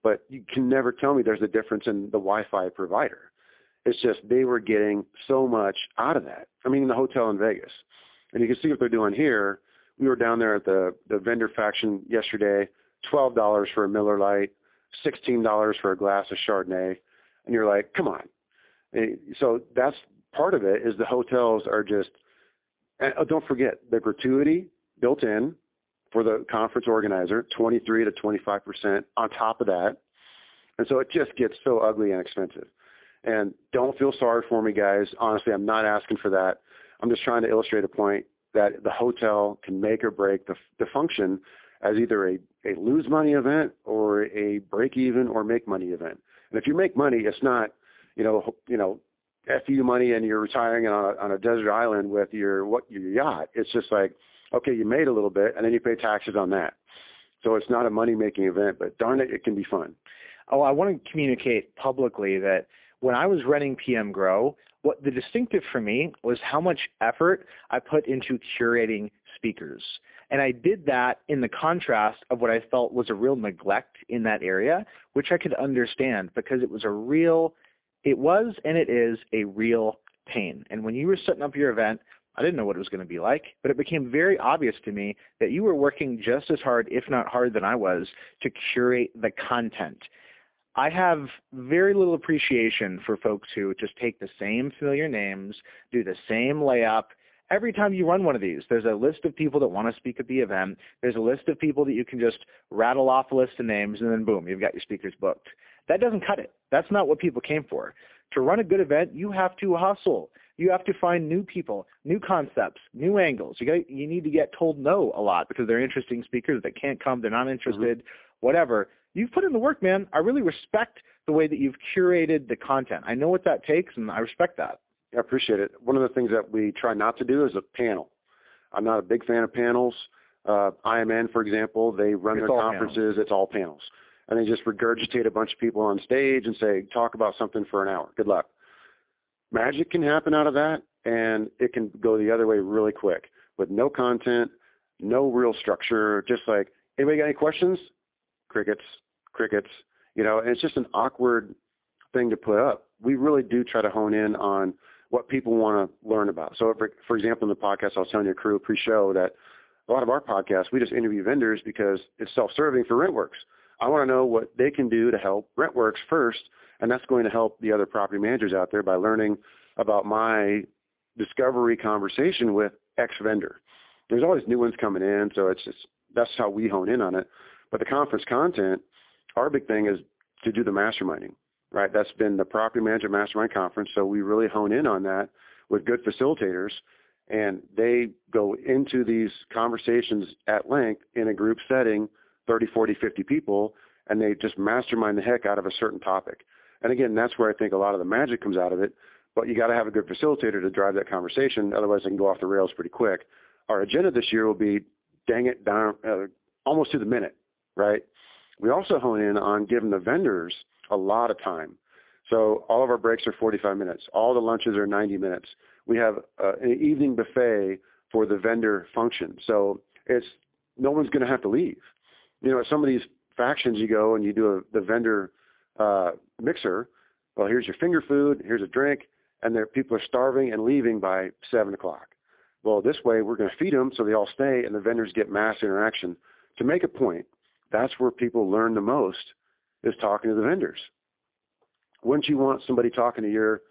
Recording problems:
phone-call audio; poor line

